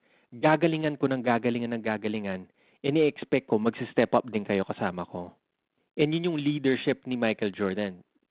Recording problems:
phone-call audio; nothing above 4 kHz

